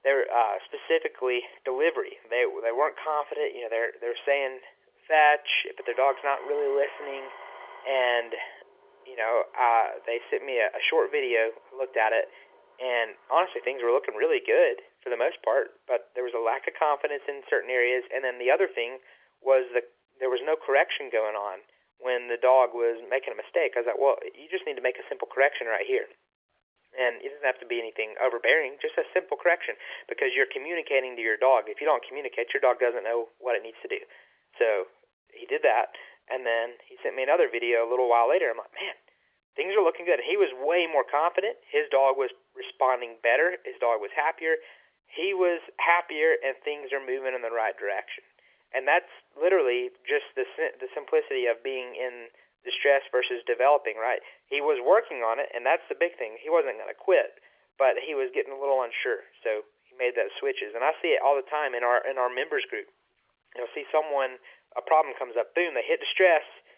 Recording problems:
phone-call audio; nothing above 3.5 kHz
traffic noise; faint; until 14 s; 25 dB below the speech

